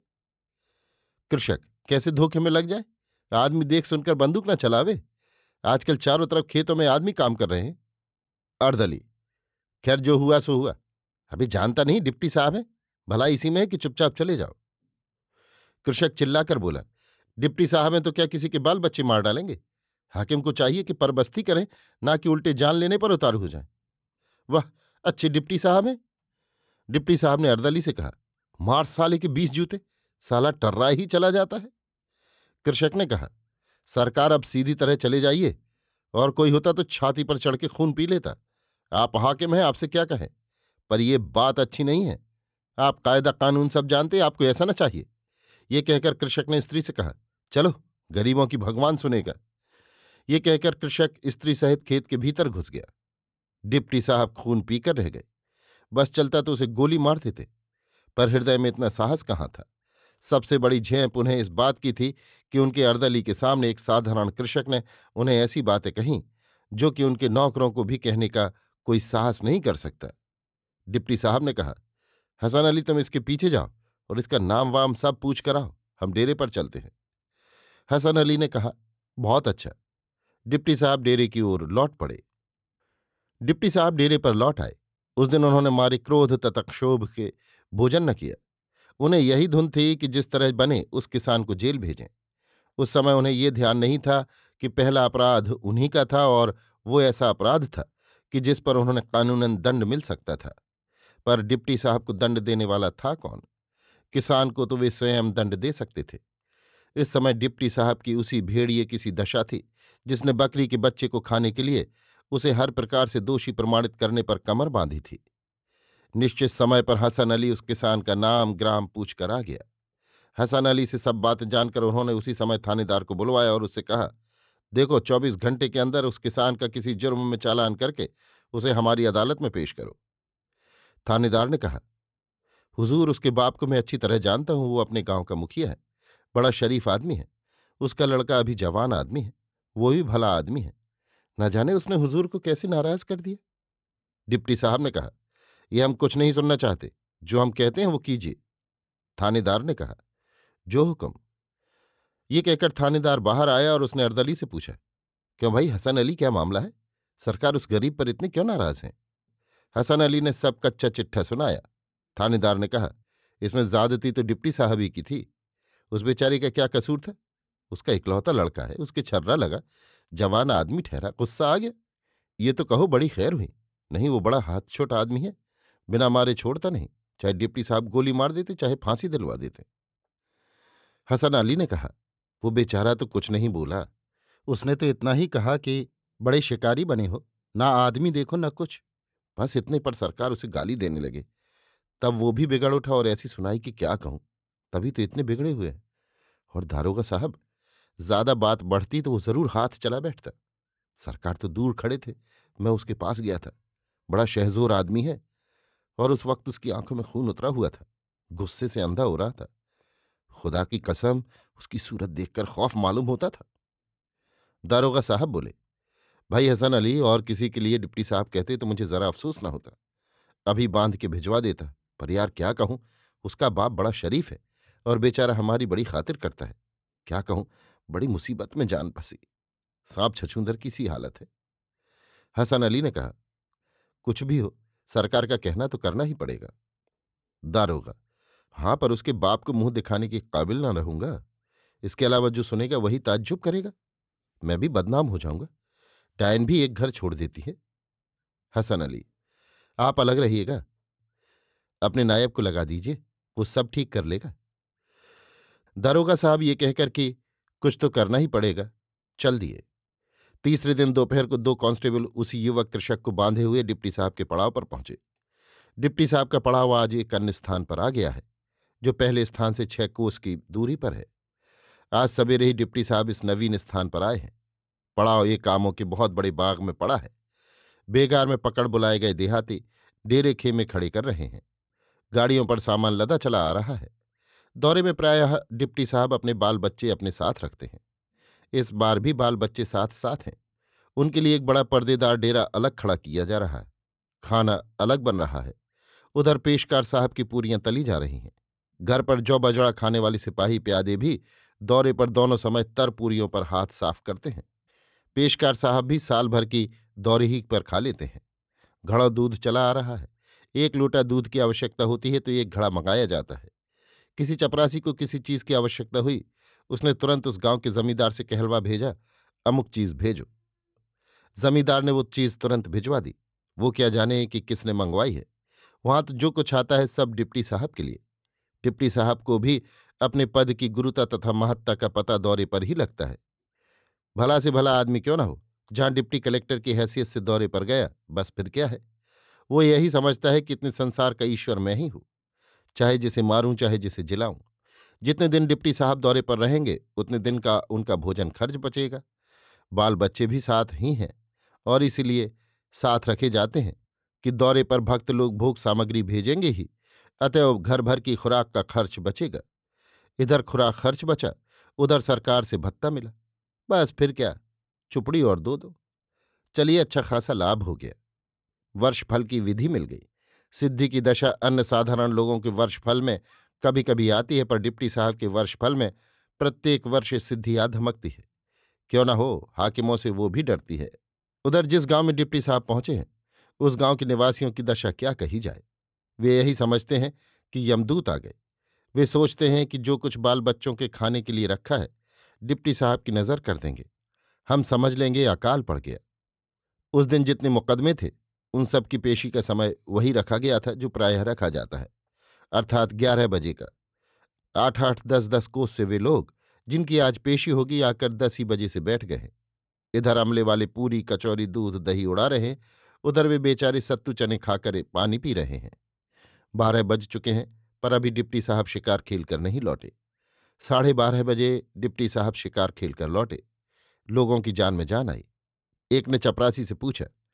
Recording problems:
high frequencies cut off; severe; nothing above 4 kHz

